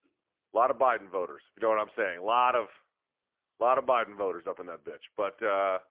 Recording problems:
phone-call audio; poor line; nothing above 3 kHz

